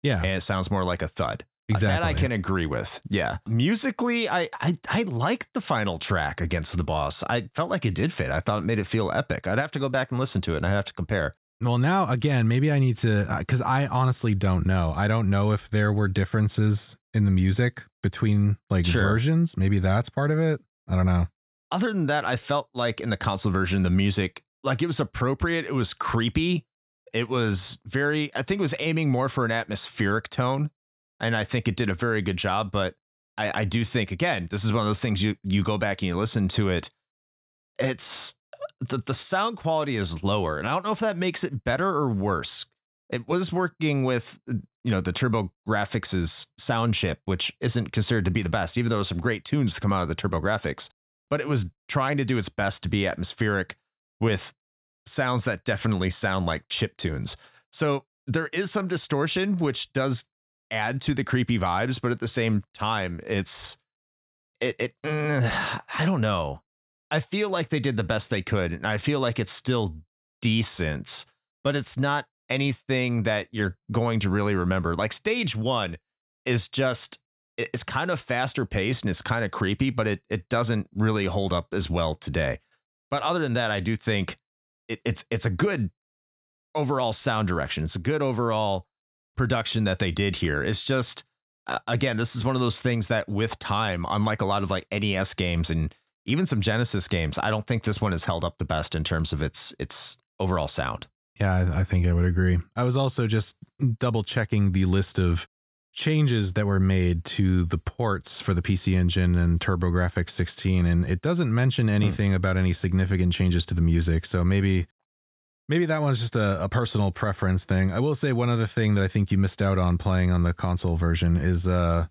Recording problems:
high frequencies cut off; severe; nothing above 4 kHz

